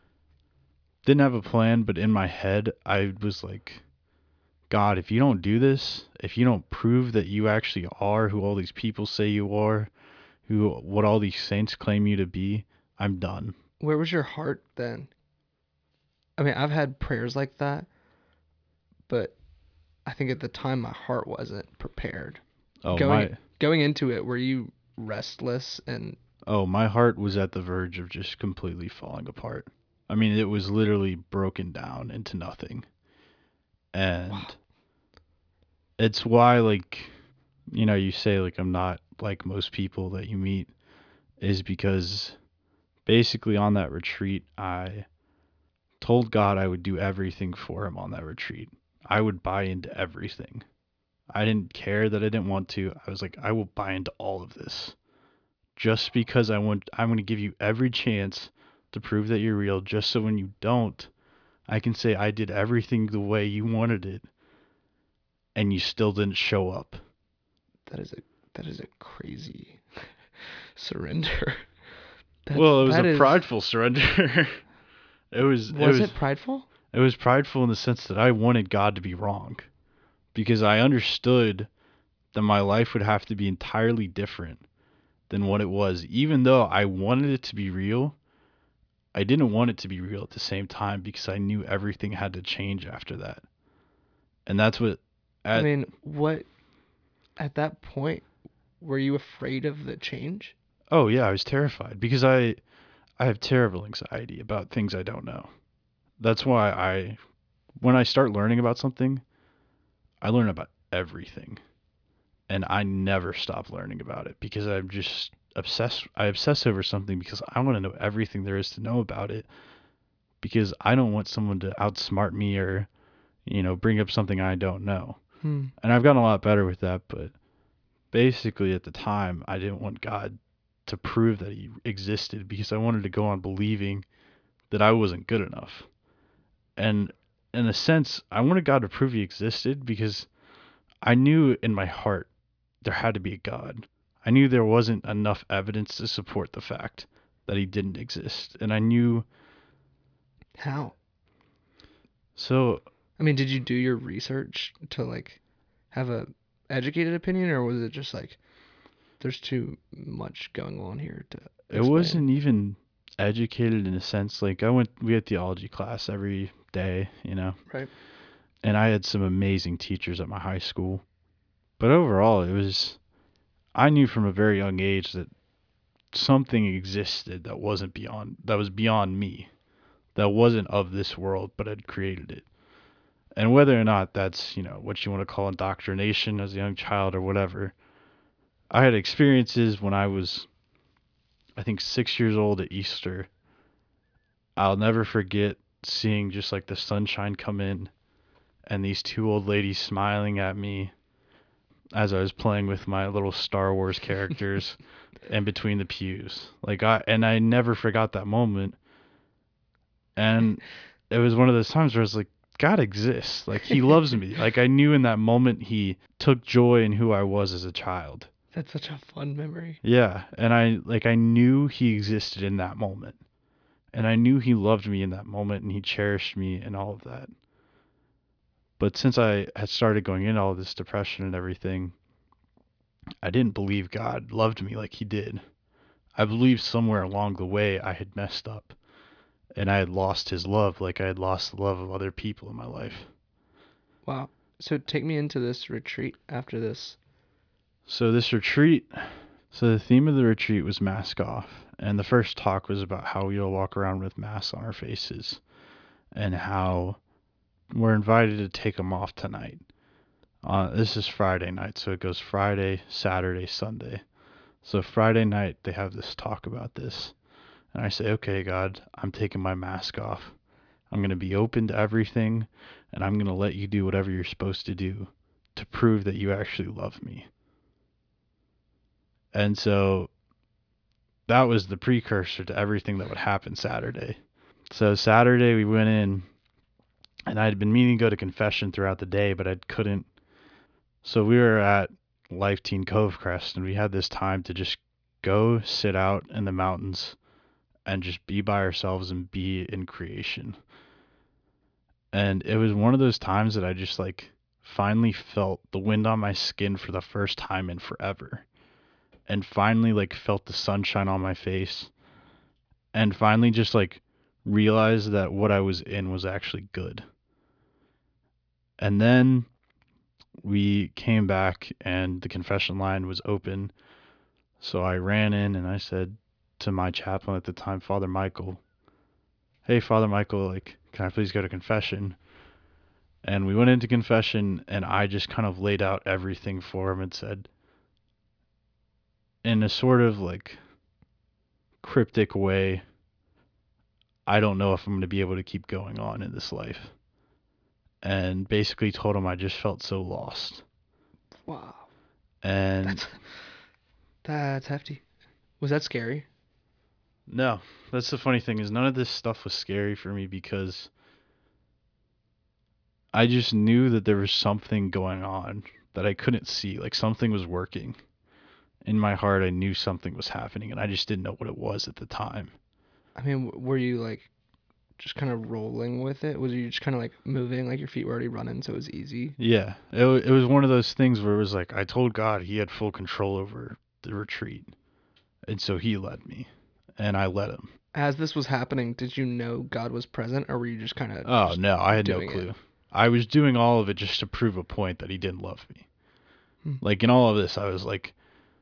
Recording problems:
high frequencies cut off; noticeable; nothing above 5.5 kHz

